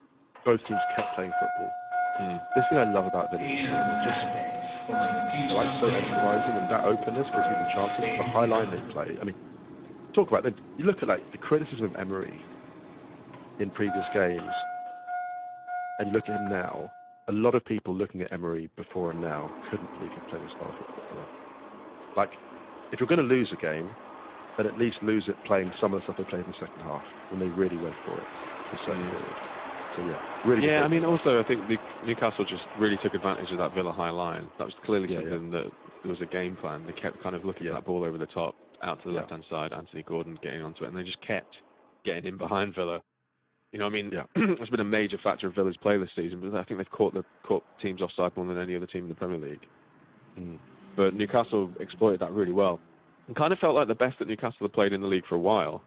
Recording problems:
phone-call audio; nothing above 3.5 kHz
traffic noise; loud; throughout; 5 dB below the speech

